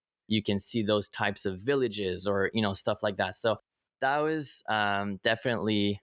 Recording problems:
high frequencies cut off; severe; nothing above 4 kHz

